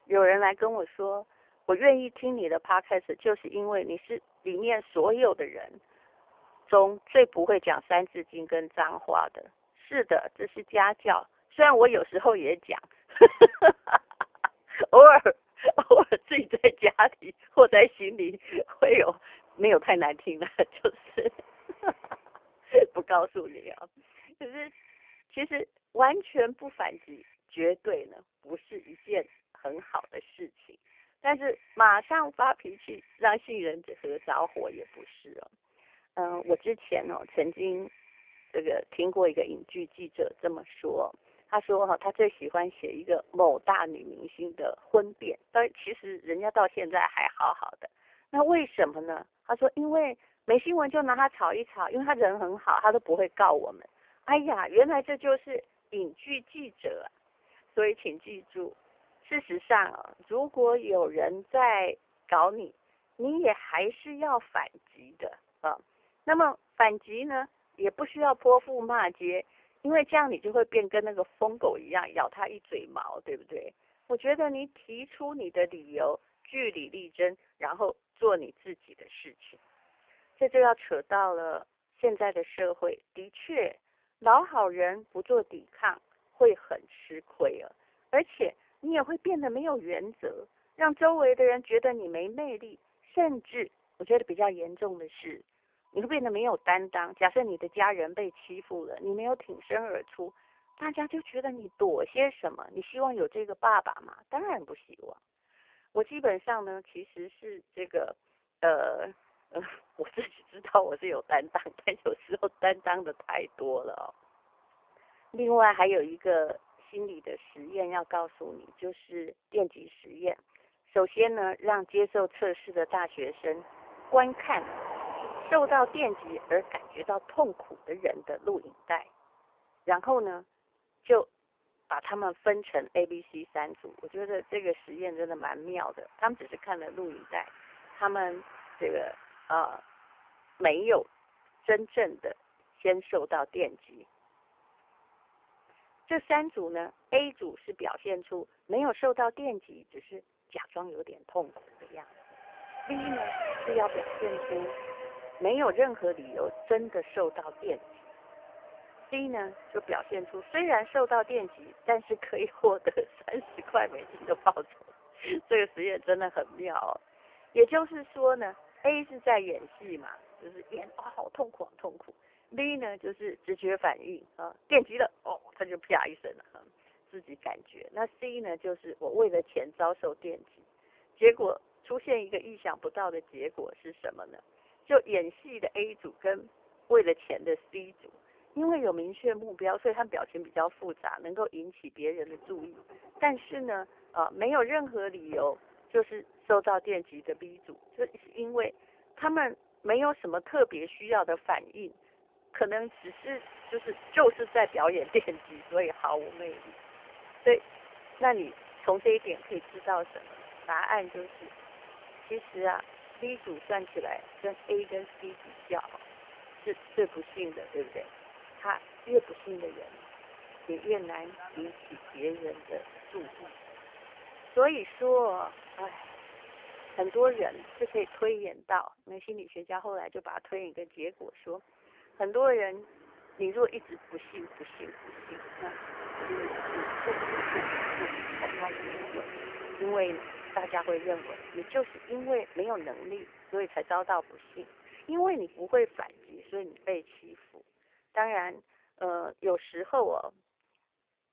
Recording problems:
phone-call audio; poor line; nothing above 3 kHz
traffic noise; noticeable; throughout; 15 dB below the speech

